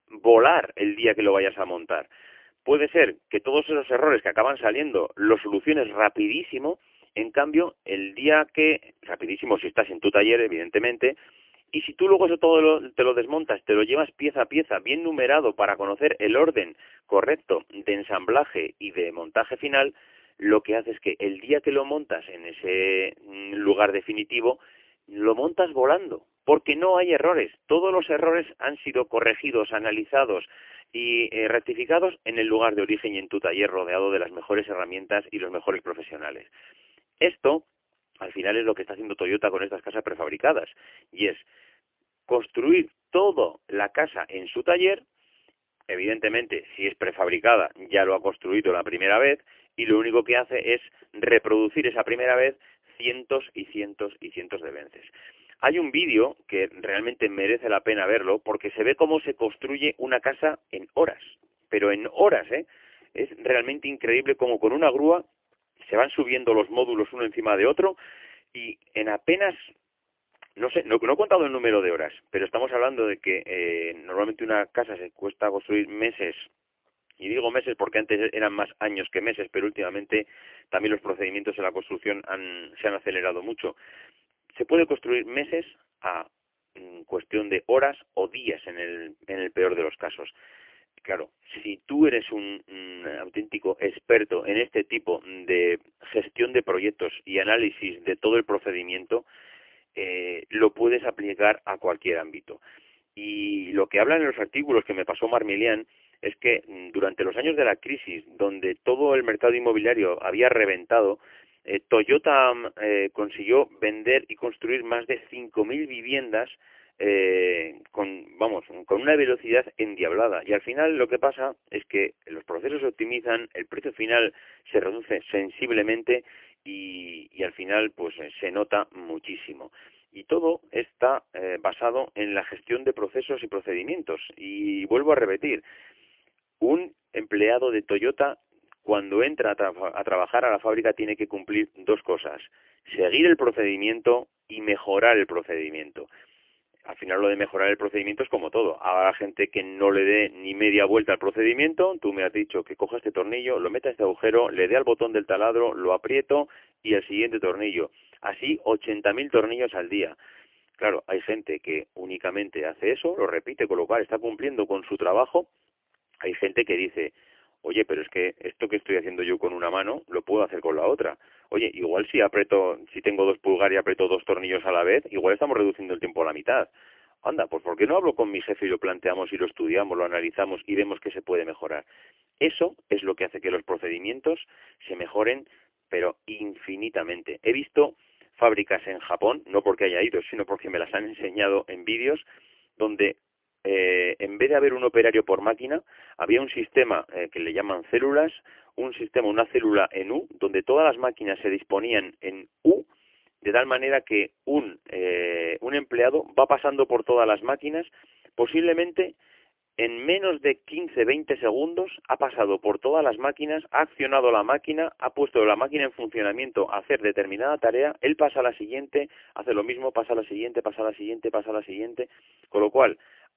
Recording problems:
phone-call audio; poor line; nothing above 3 kHz

